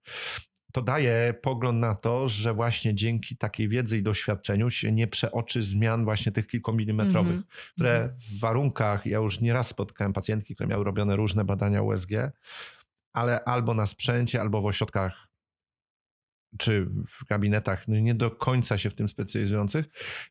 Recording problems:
high frequencies cut off; severe; nothing above 4 kHz
uneven, jittery; strongly; from 0.5 to 20 s

